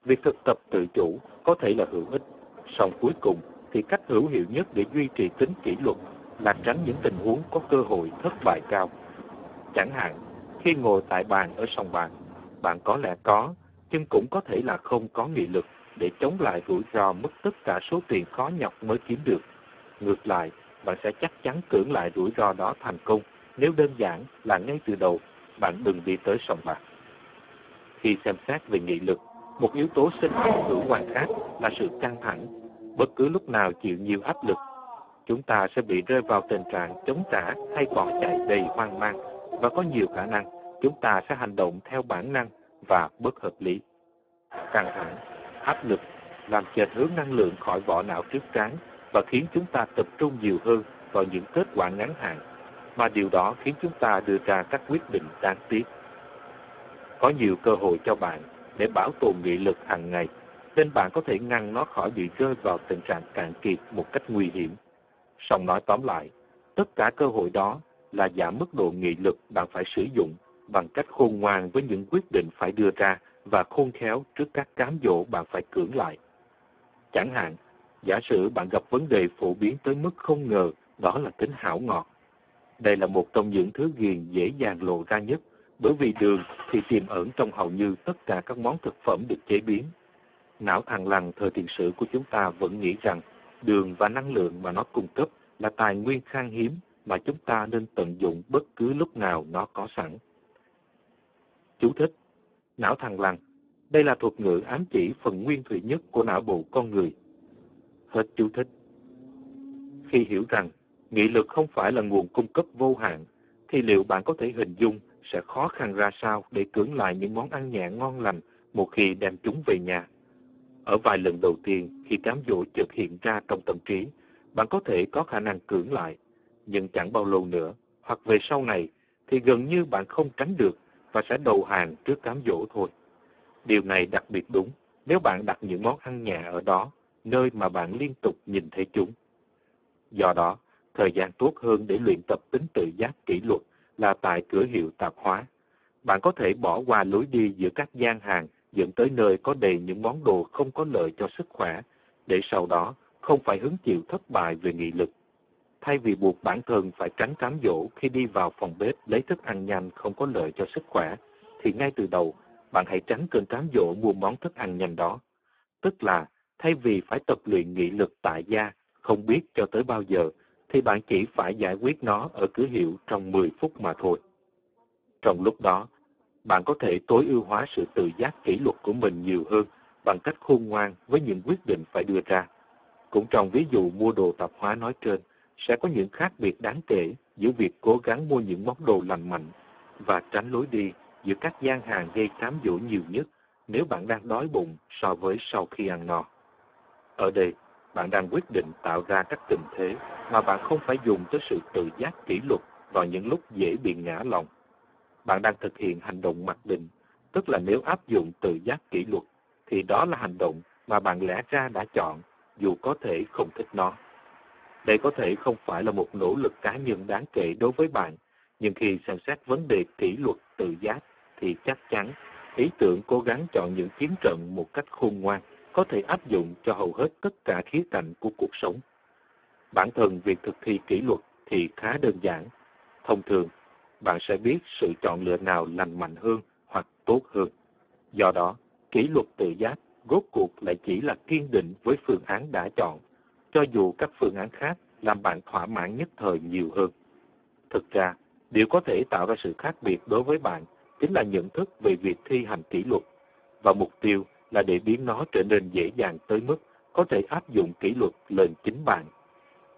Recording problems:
phone-call audio; poor line
traffic noise; noticeable; throughout; 15 dB below the speech

